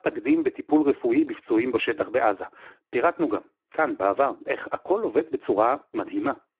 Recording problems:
phone-call audio; poor line

